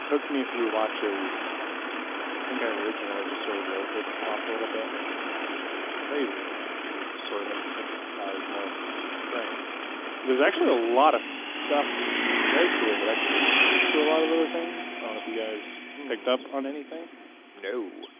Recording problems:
phone-call audio; nothing above 3.5 kHz
traffic noise; very loud; throughout; 1 dB above the speech

